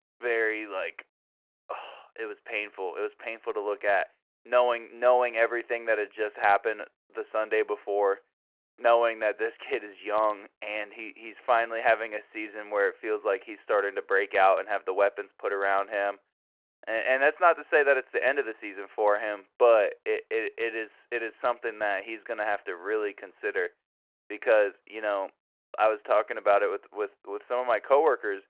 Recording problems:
phone-call audio

